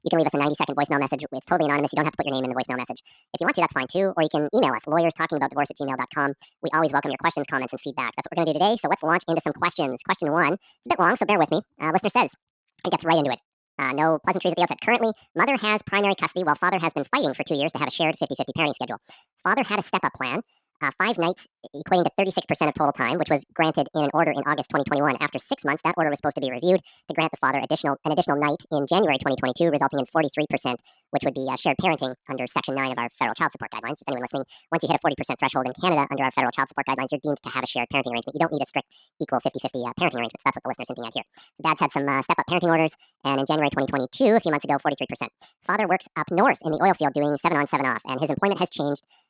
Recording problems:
high frequencies cut off; severe; nothing above 4 kHz
wrong speed and pitch; too fast and too high; 1.7 times normal speed

